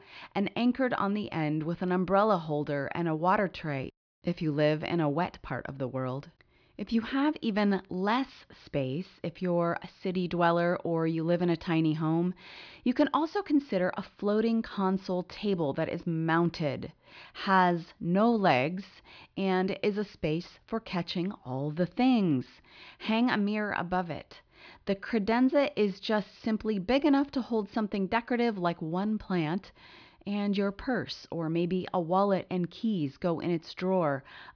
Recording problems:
high frequencies cut off; noticeable; nothing above 5.5 kHz

